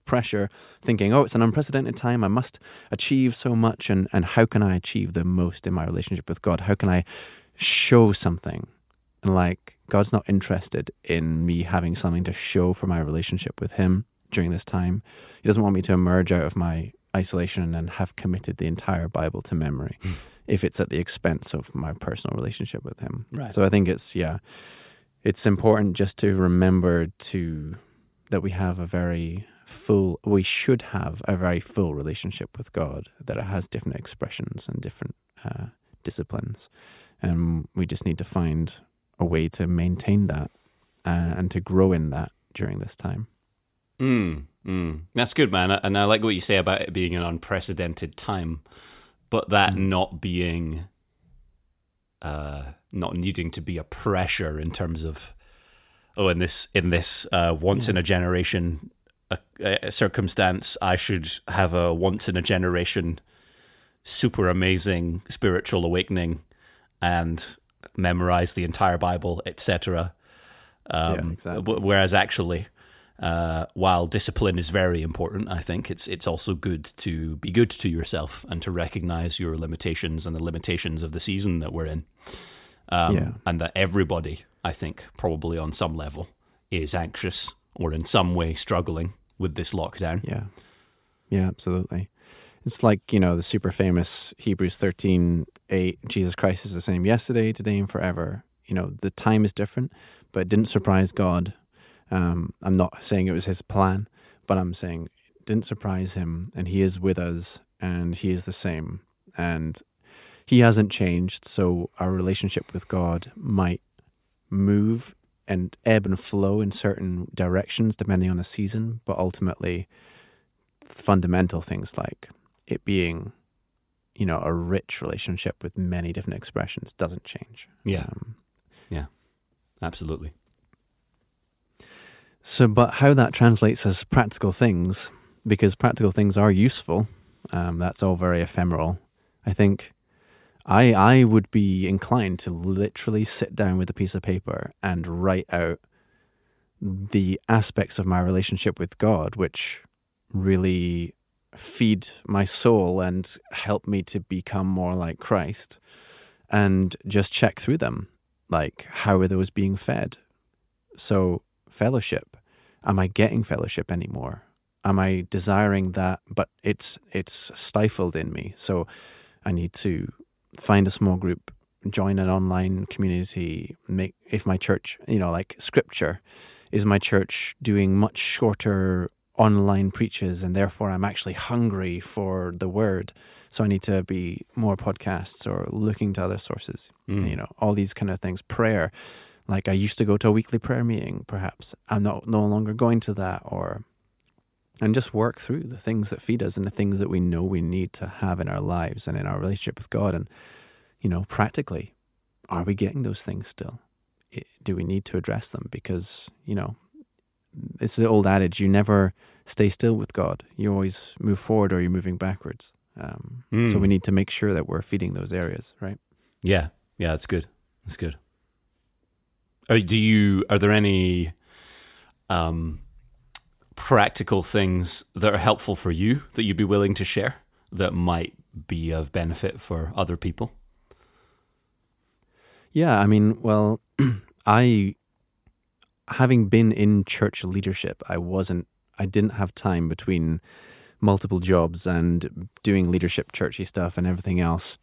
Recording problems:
high frequencies cut off; severe; nothing above 4 kHz

